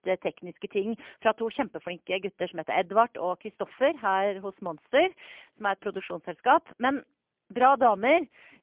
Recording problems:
phone-call audio; poor line; nothing above 3.5 kHz

